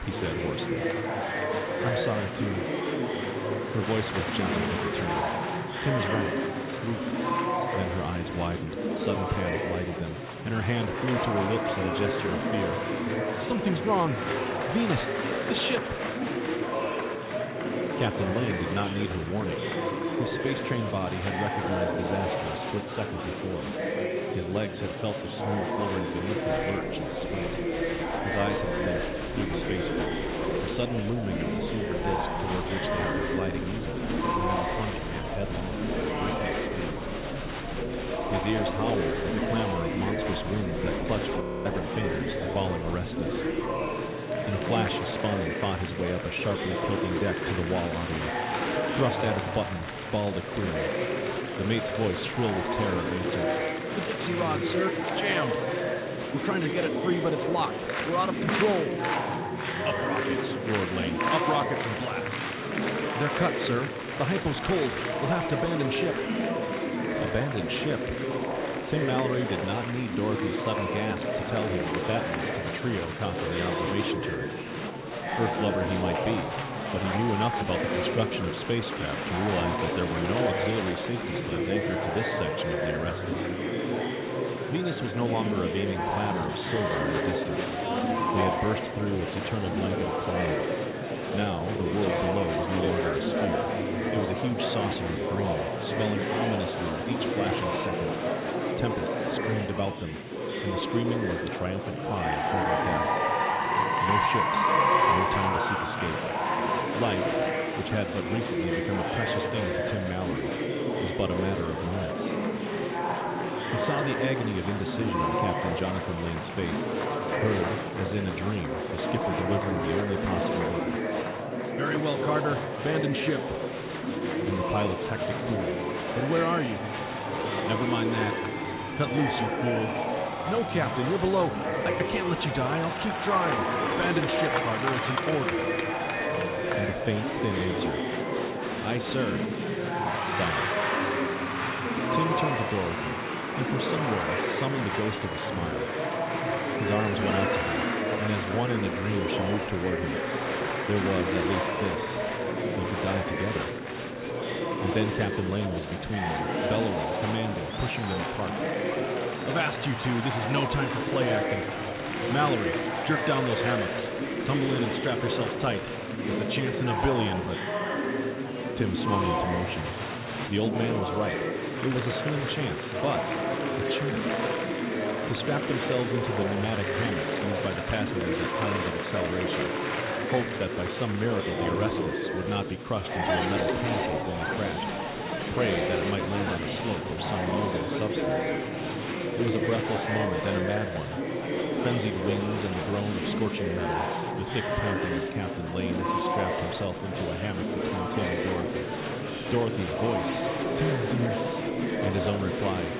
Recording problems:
high frequencies cut off; severe; nothing above 4 kHz
murmuring crowd; very loud; throughout; 2 dB above the speech
audio freezing; at 41 s

